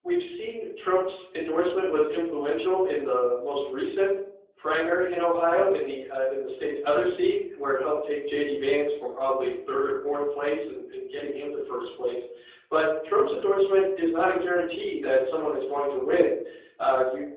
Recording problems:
off-mic speech; far
room echo; noticeable; dies away in 0.5 s
phone-call audio

